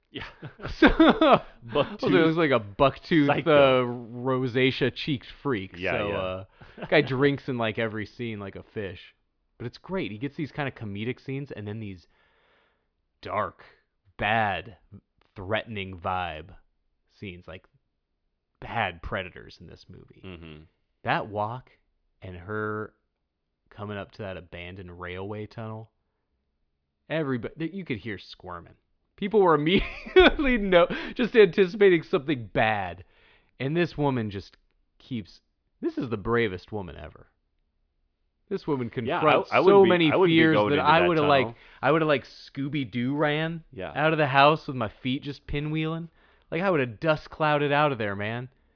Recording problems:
high frequencies cut off; noticeable; nothing above 5.5 kHz

